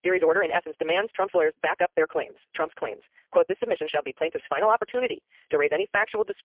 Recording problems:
phone-call audio; poor line; nothing above 3 kHz
wrong speed, natural pitch; too fast; 1.5 times normal speed

